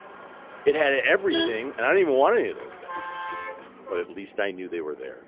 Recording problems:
phone-call audio; poor line; nothing above 3 kHz
traffic noise; noticeable; throughout; 10 dB below the speech

